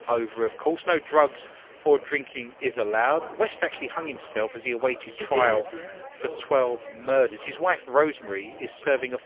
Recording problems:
phone-call audio; poor line; nothing above 3.5 kHz
chatter from many people; noticeable; throughout; 15 dB below the speech

